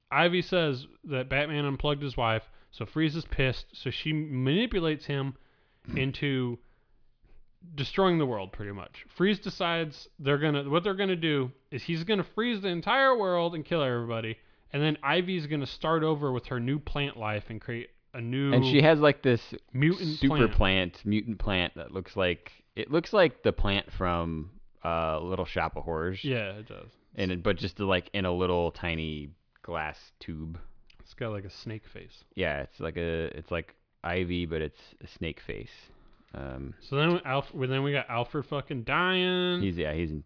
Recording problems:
high frequencies cut off; noticeable; nothing above 5.5 kHz

